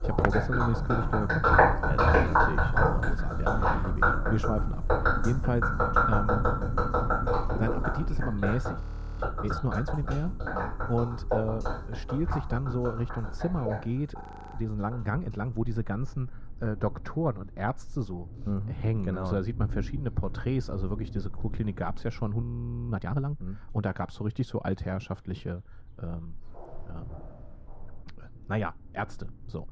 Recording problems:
high frequencies cut off; noticeable; nothing above 8 kHz
muffled; very slightly; fading above 1.5 kHz
rain or running water; very loud; throughout; 4 dB above the speech
animal sounds; faint; throughout; 25 dB below the speech
footsteps; loud; at the start; peak 3 dB above the speech
footsteps; noticeable; from 4.5 to 8 s; peak 5 dB below the speech
audio freezing; at 9 s, at 14 s and at 22 s
footsteps; faint; from 26 to 28 s; peak 15 dB below the speech

